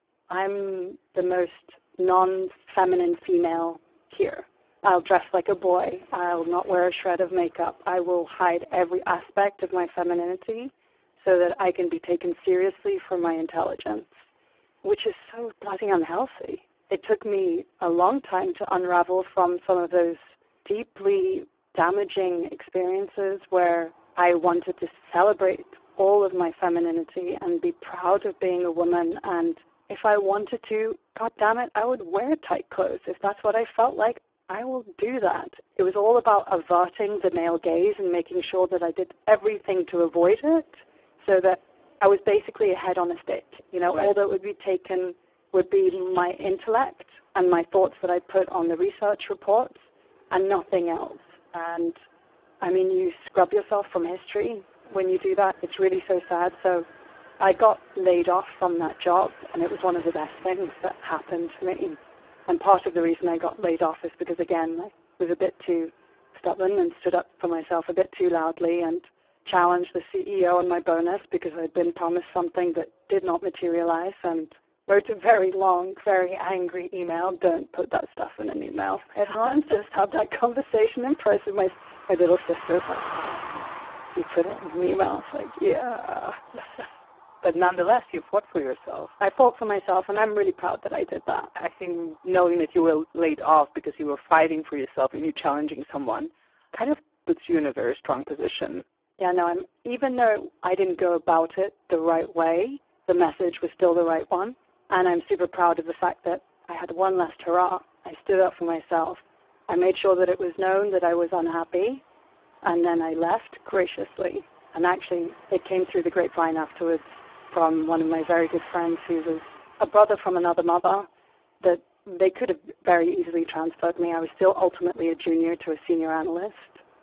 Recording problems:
phone-call audio; poor line
traffic noise; faint; throughout; 20 dB below the speech

